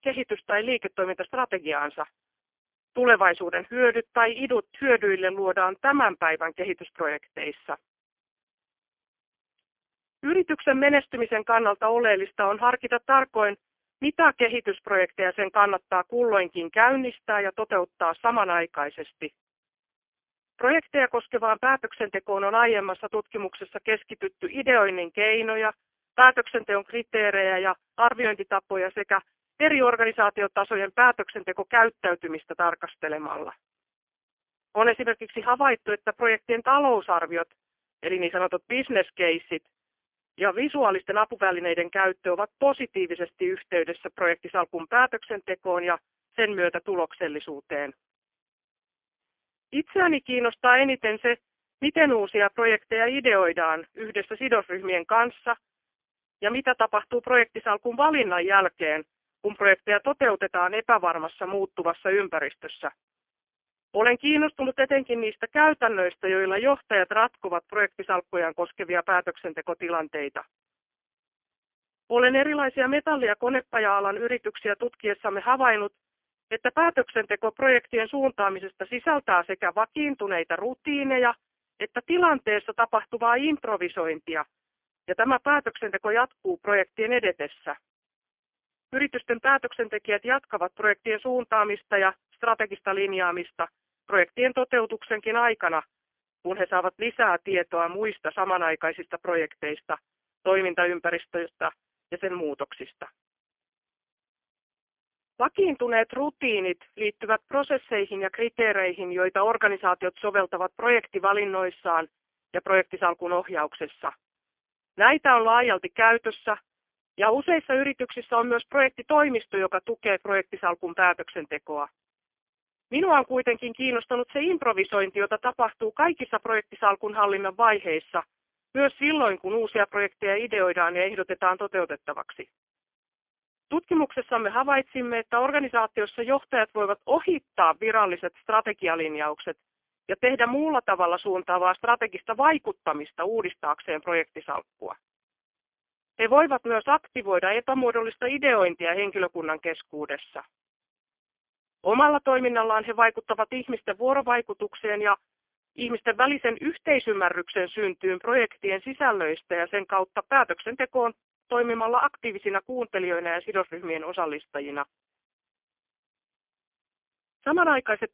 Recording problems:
phone-call audio; poor line; nothing above 3 kHz

